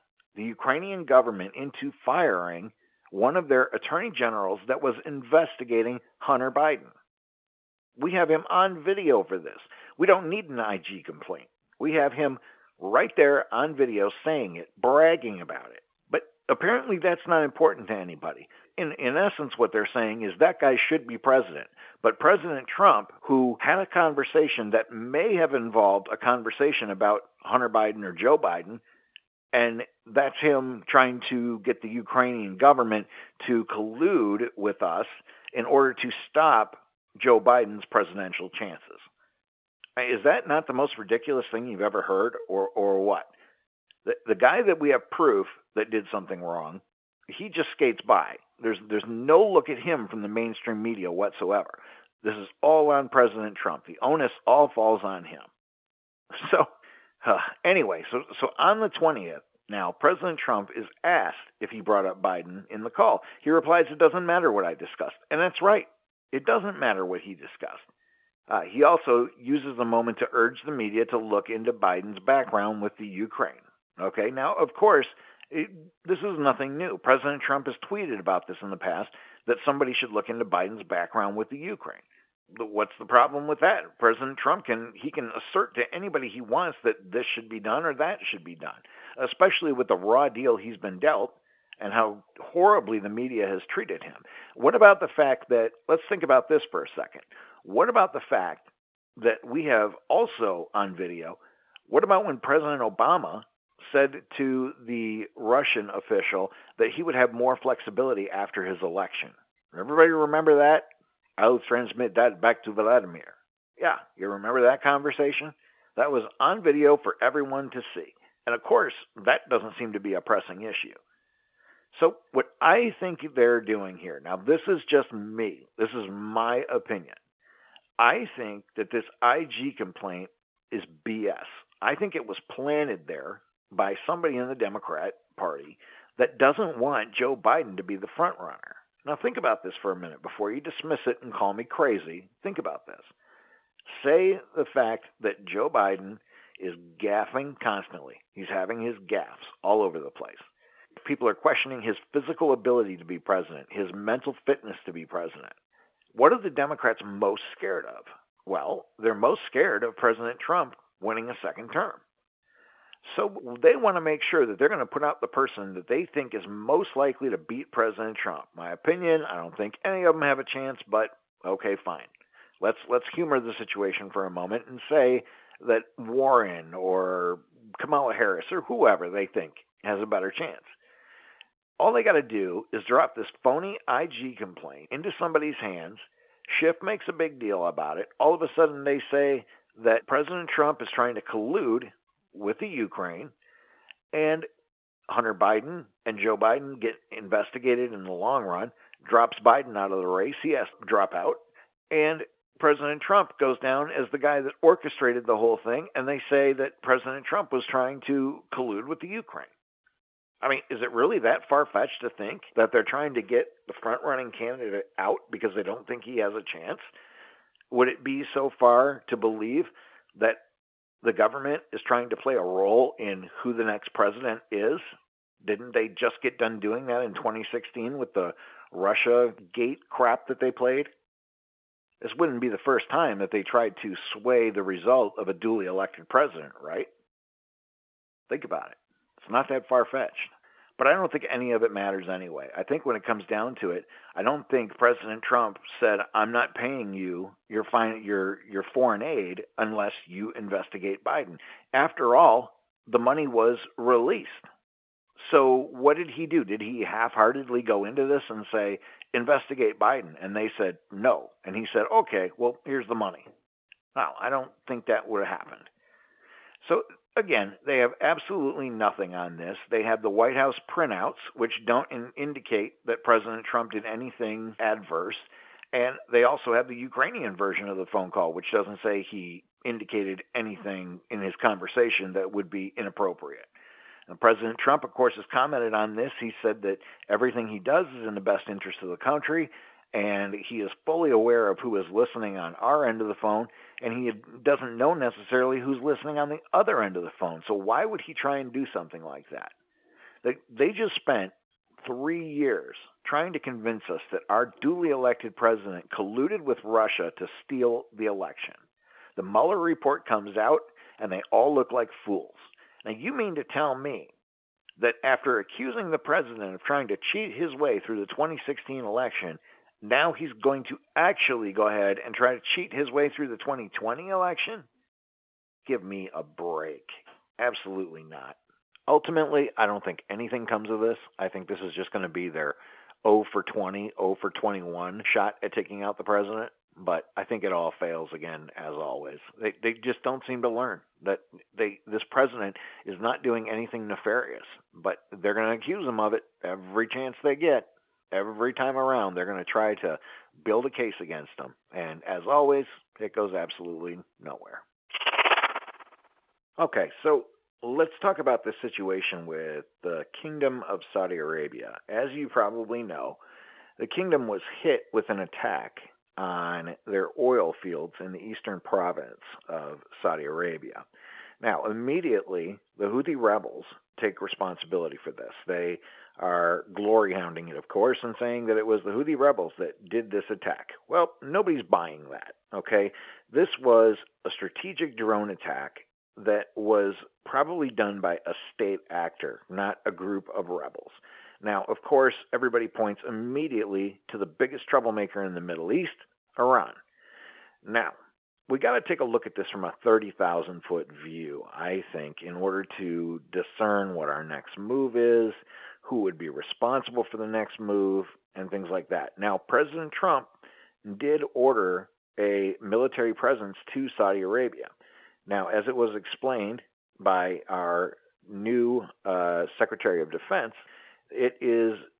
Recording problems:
phone-call audio

